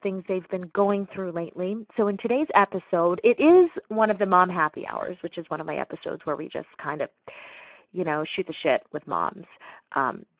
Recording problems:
phone-call audio

